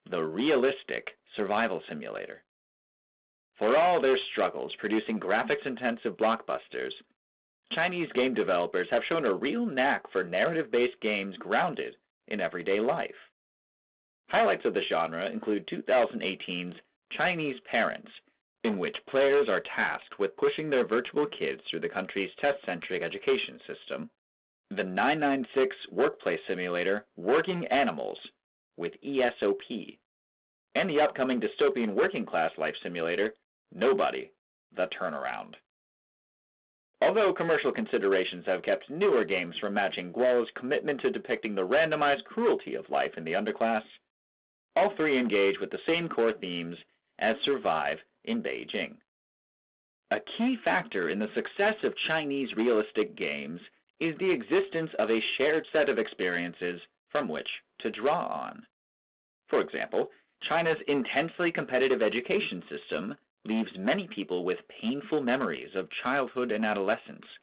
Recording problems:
phone-call audio
distortion; slight; 5% of the sound clipped

